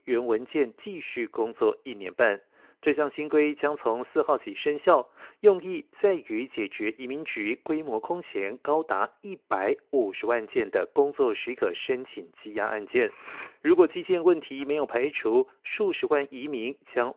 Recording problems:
muffled; very; fading above 2.5 kHz
phone-call audio
clattering dishes; faint; at 13 s; peak 15 dB below the speech

